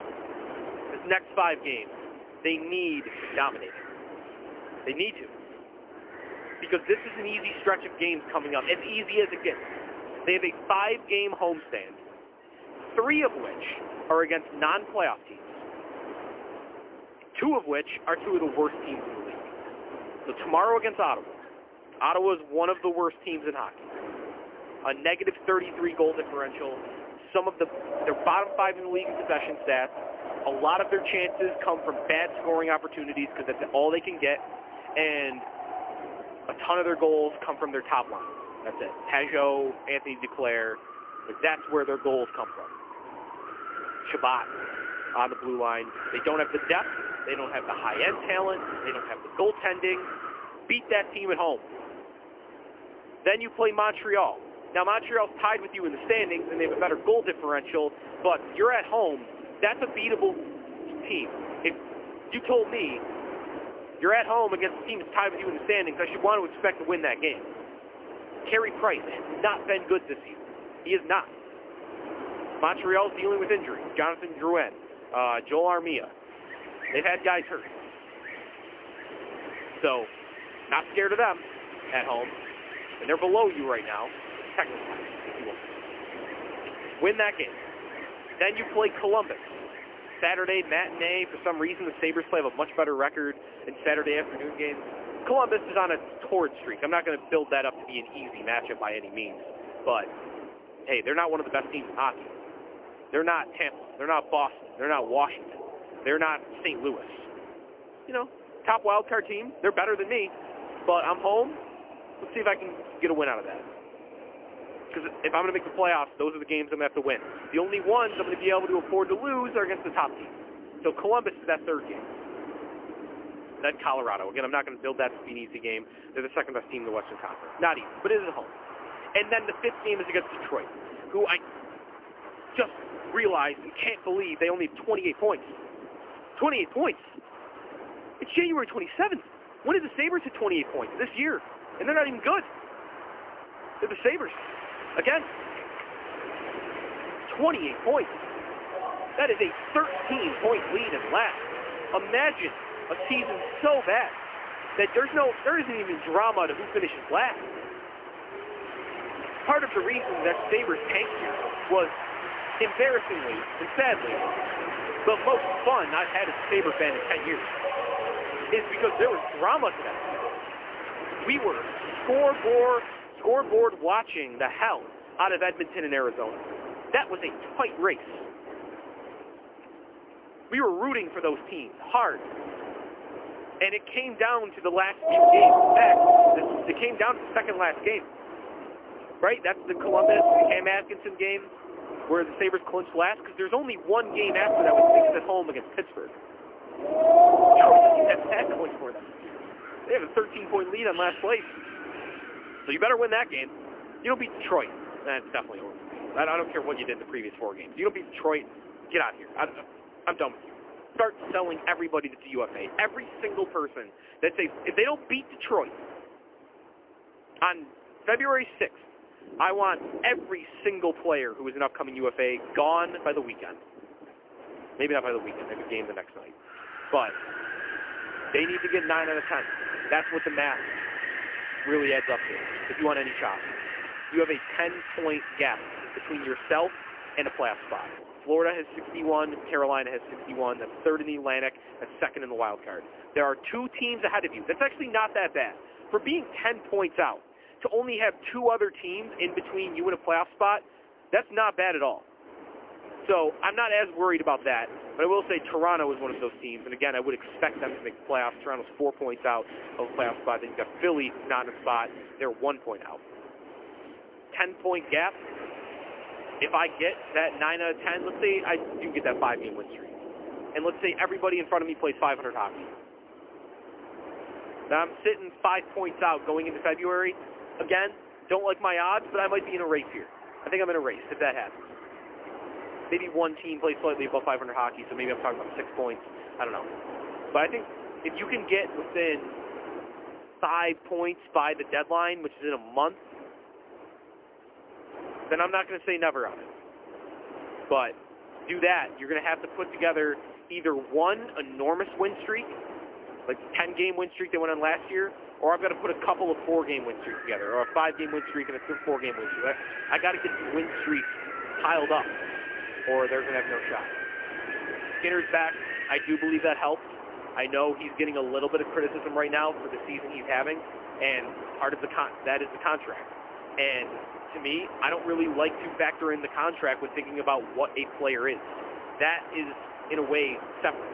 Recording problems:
phone-call audio; poor line; nothing above 3 kHz
wind in the background; loud; throughout; 5 dB below the speech

